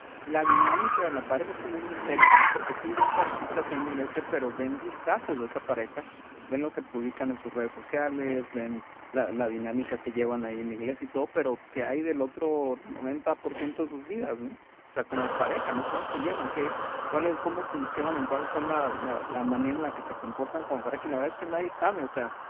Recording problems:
phone-call audio; poor line
traffic noise; very loud; throughout; 2 dB above the speech

